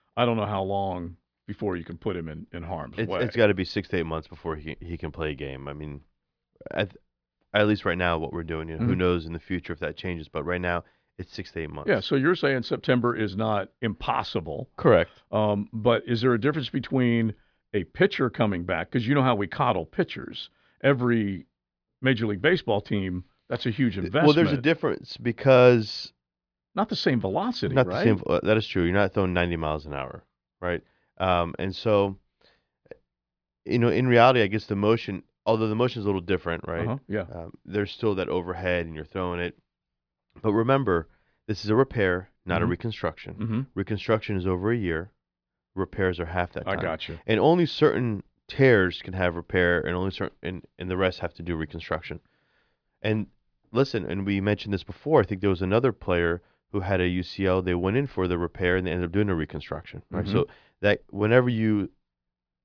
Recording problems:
high frequencies cut off; noticeable; nothing above 5.5 kHz

